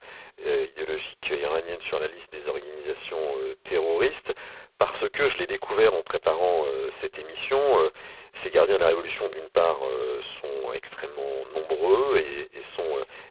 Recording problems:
phone-call audio; poor line; nothing above 4 kHz

